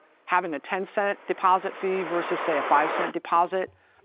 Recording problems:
phone-call audio
traffic noise; loud; throughout; 5 dB below the speech

